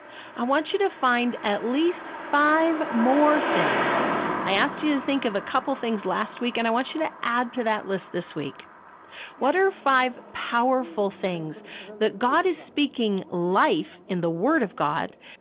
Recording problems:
phone-call audio
traffic noise; loud; throughout; 6 dB below the speech

